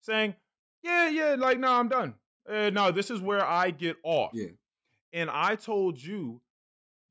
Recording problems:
high frequencies cut off; noticeable; nothing above 8 kHz

